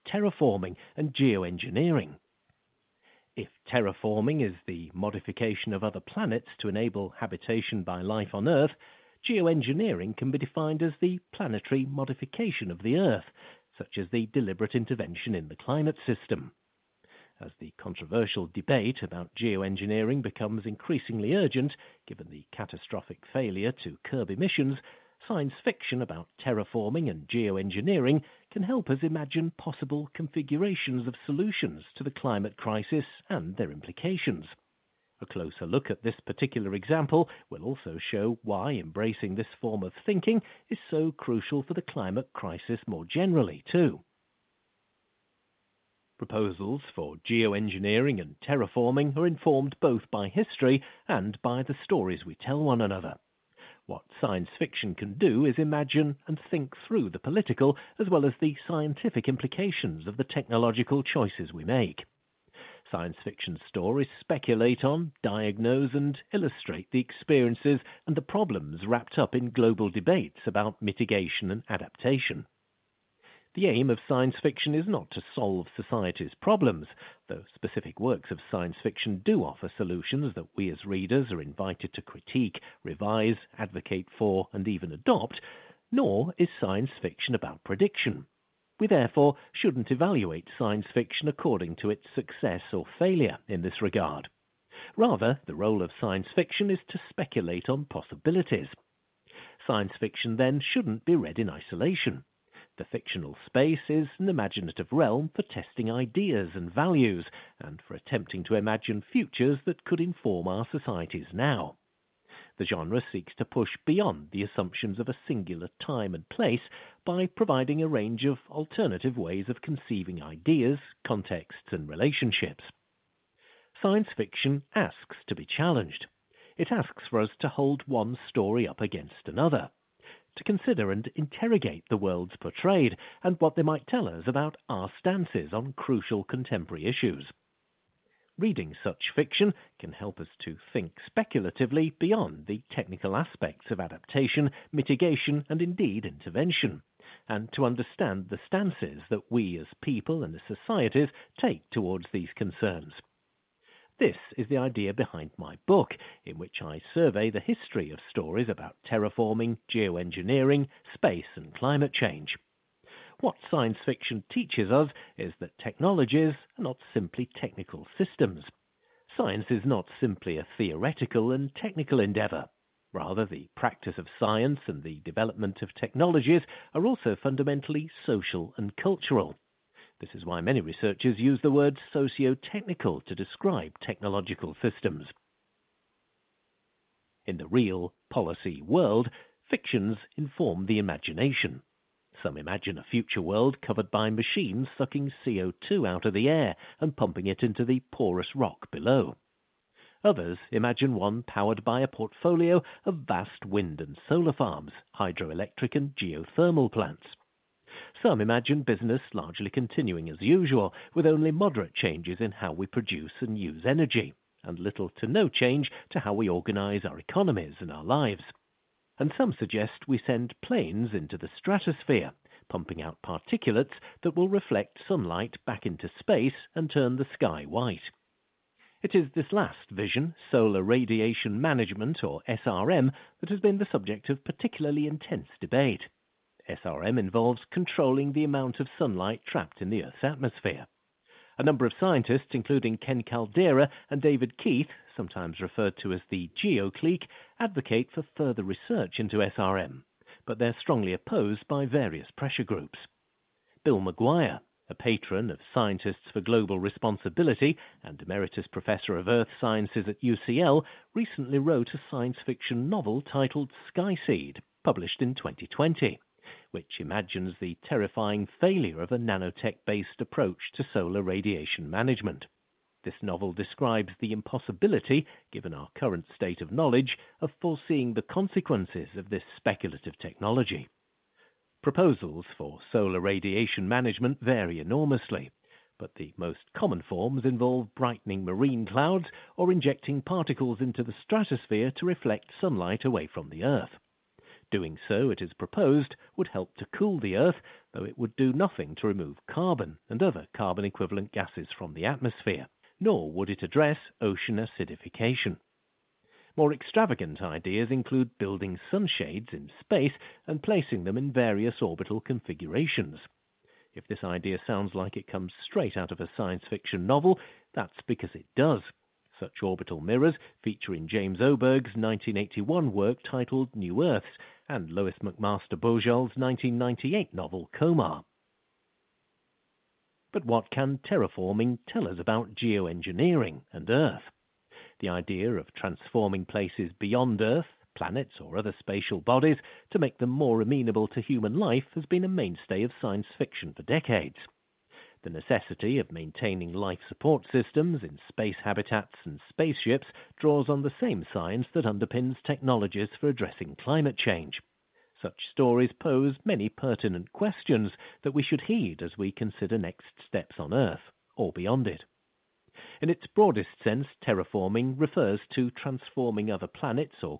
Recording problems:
phone-call audio

